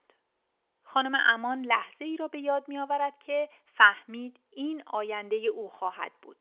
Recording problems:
phone-call audio; nothing above 3.5 kHz

